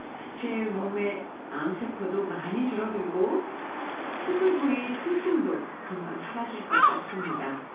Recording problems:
off-mic speech; far
room echo; noticeable; dies away in 0.4 s
phone-call audio
animal sounds; loud; throughout; 2 dB below the speech

